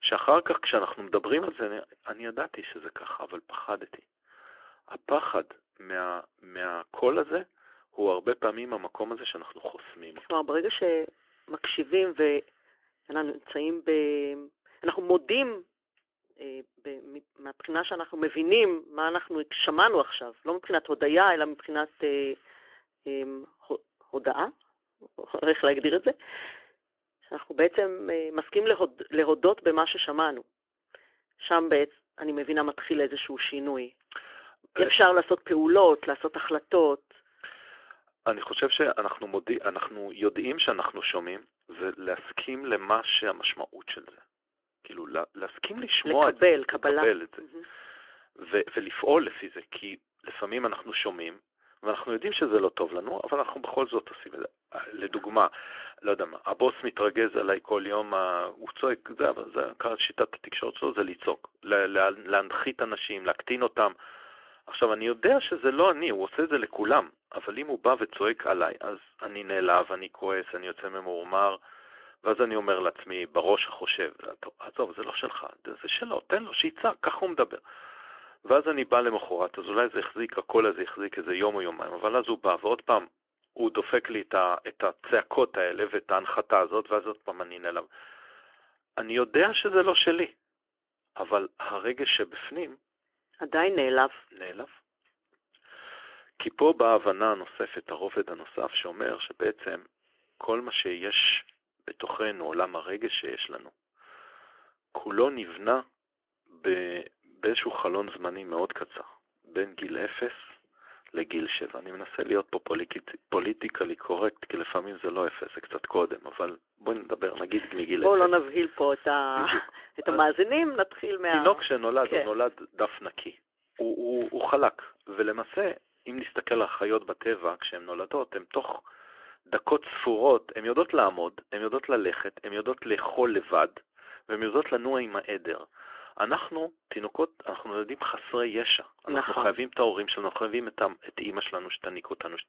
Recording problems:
phone-call audio; nothing above 3.5 kHz
muffled; very slightly; fading above 3.5 kHz

